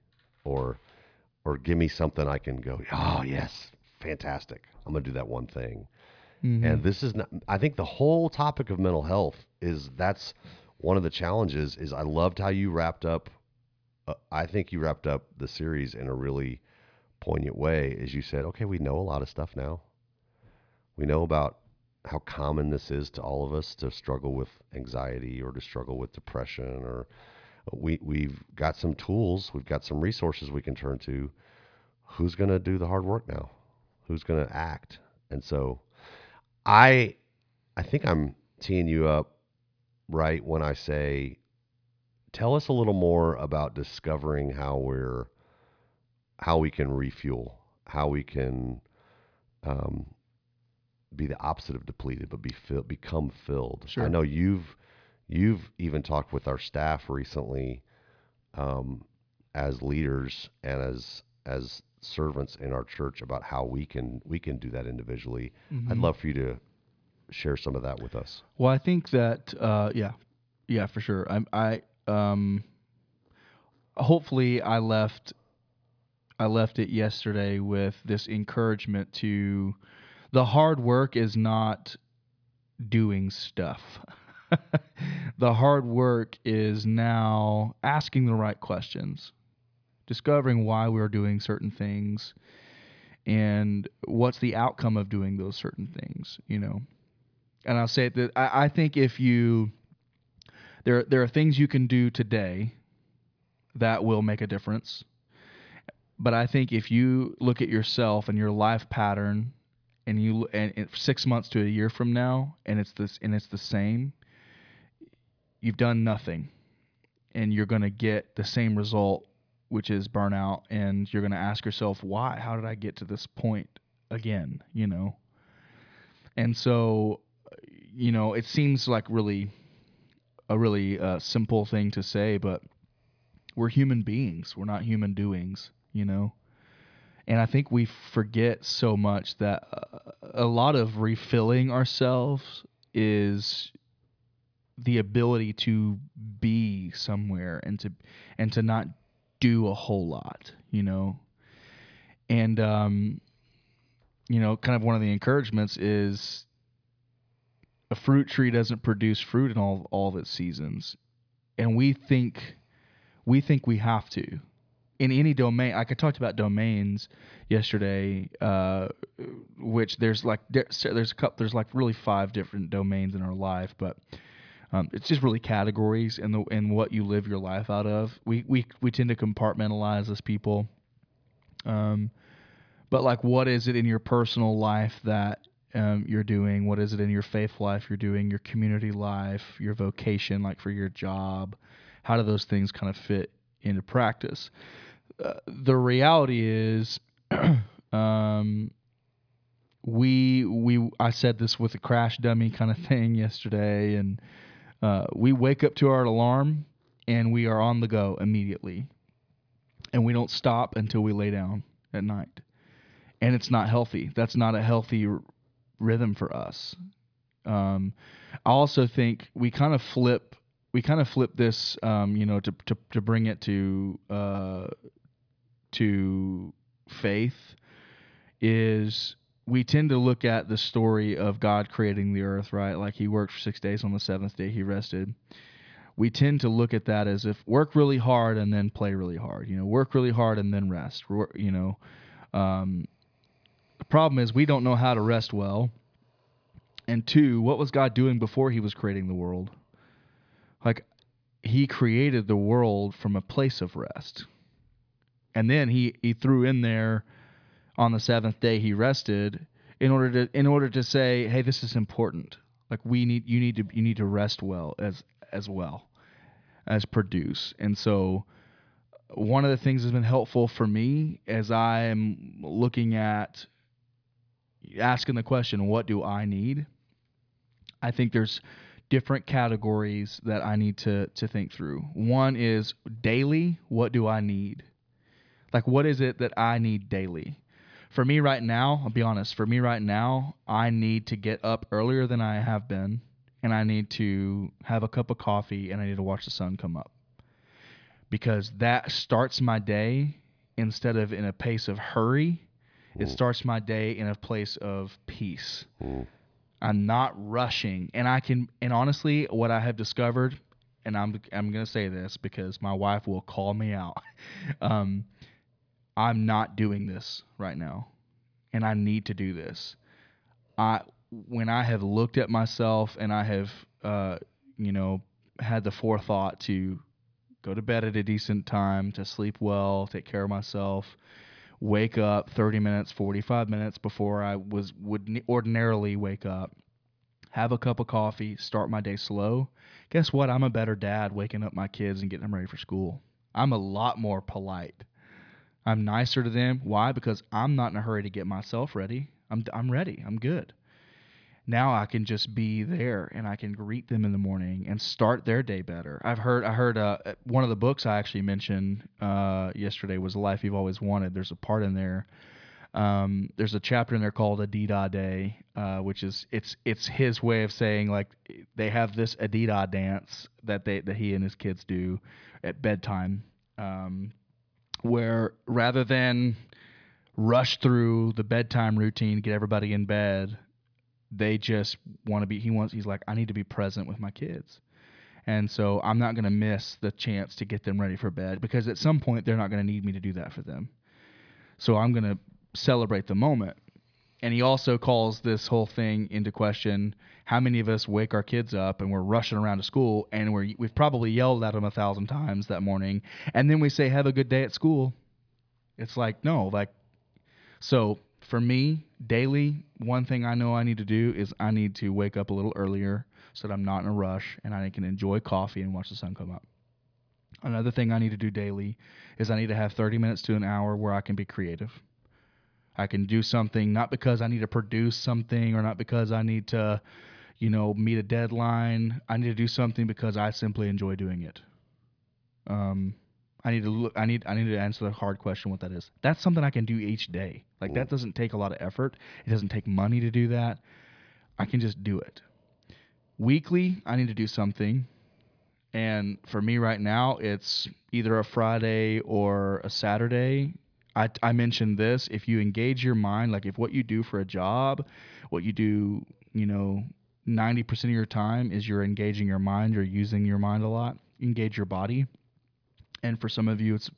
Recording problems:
high frequencies cut off; noticeable; nothing above 5.5 kHz

